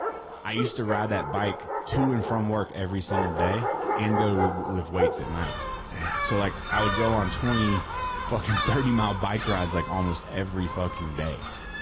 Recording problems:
garbled, watery; badly
high frequencies cut off; severe; nothing above 3.5 kHz
animal sounds; loud; throughout; 2 dB below the speech

